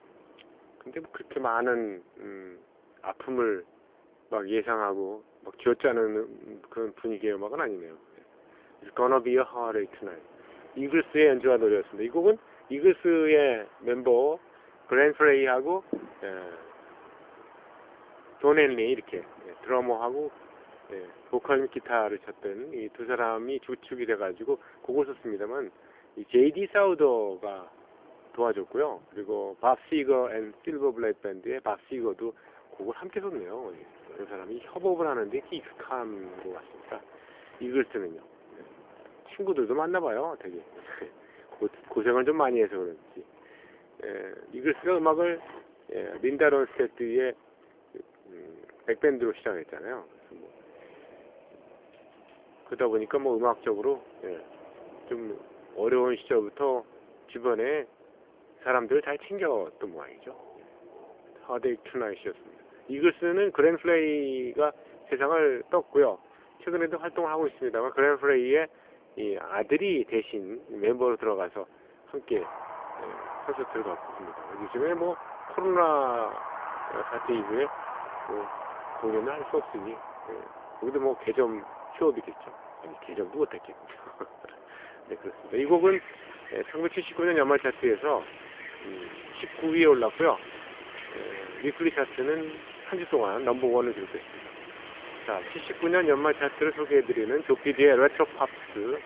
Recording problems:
phone-call audio; nothing above 3.5 kHz
wind in the background; noticeable; throughout; 15 dB below the speech

